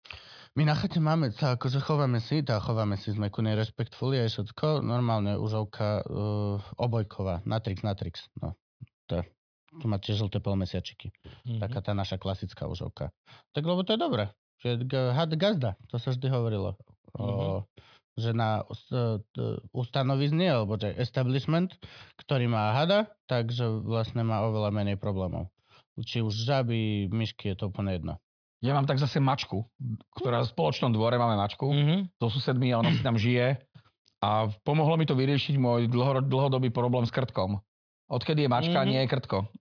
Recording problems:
high frequencies cut off; noticeable; nothing above 5.5 kHz

